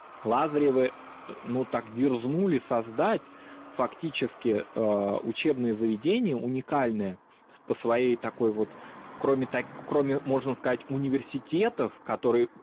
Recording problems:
phone-call audio
traffic noise; faint; throughout; 20 dB below the speech

